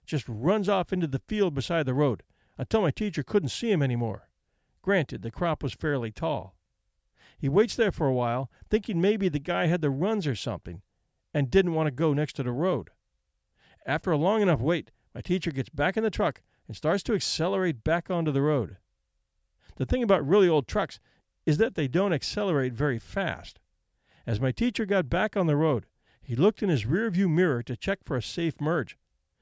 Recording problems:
high frequencies cut off; noticeable; nothing above 8 kHz

